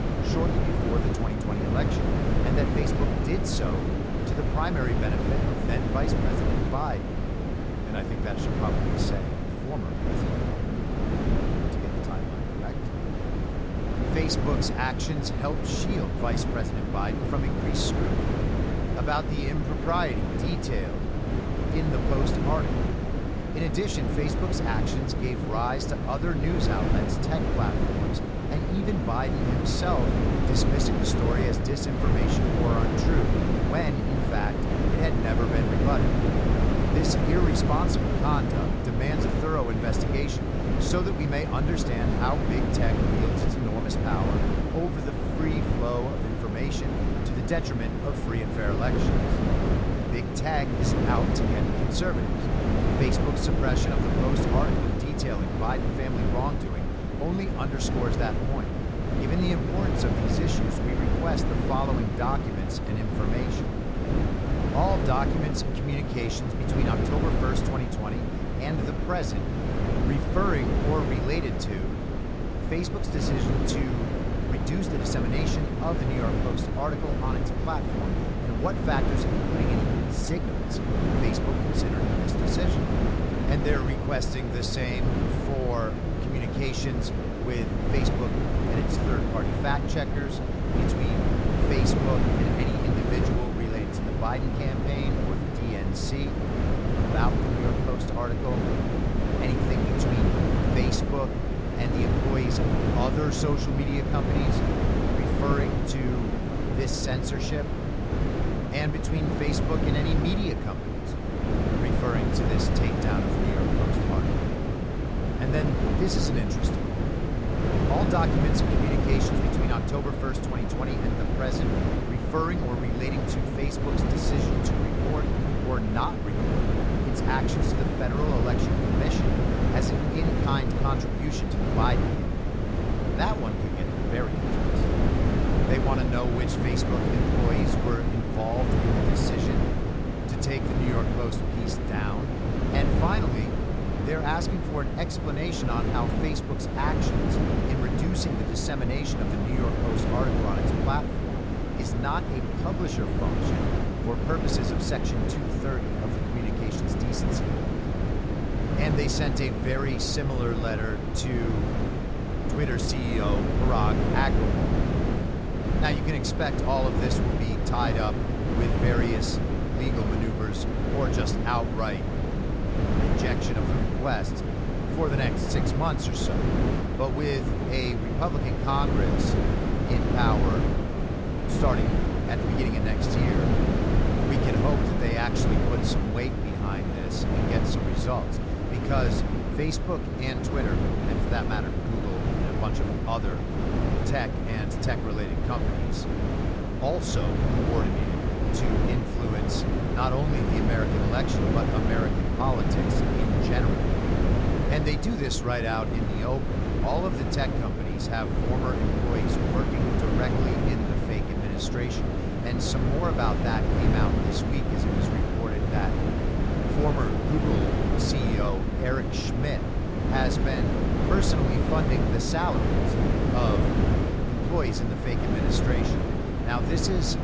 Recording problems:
high frequencies cut off; noticeable; nothing above 8 kHz
wind noise on the microphone; heavy; 1 dB above the speech

